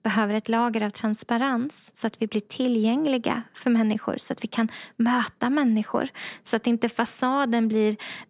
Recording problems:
high frequencies cut off; severe; nothing above 4 kHz

